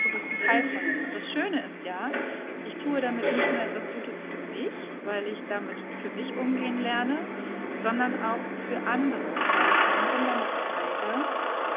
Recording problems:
phone-call audio; nothing above 3.5 kHz
traffic noise; very loud; throughout; 3 dB above the speech

